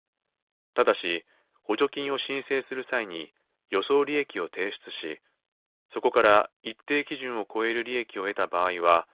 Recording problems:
phone-call audio; nothing above 3.5 kHz

